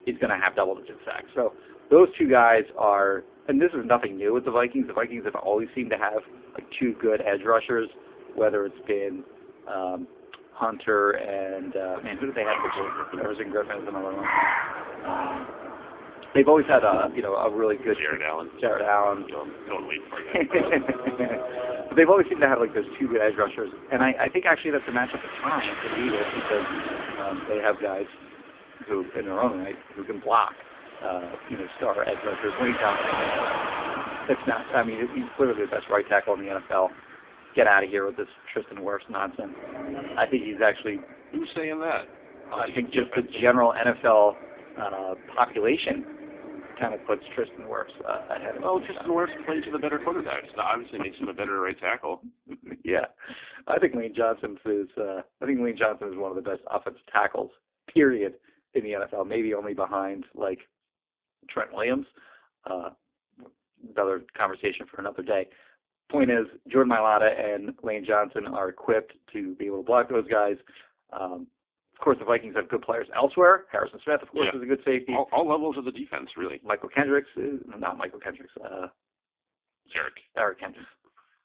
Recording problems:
phone-call audio; poor line
traffic noise; loud; until 51 s; 9 dB below the speech

